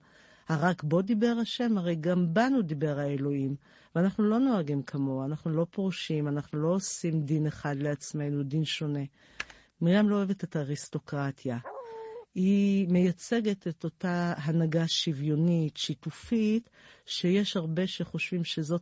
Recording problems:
garbled, watery; slightly; nothing above 7.5 kHz
high frequencies cut off; slight
keyboard typing; faint; at 9.5 s; peak 10 dB below the speech
dog barking; faint; at 12 s; peak 10 dB below the speech

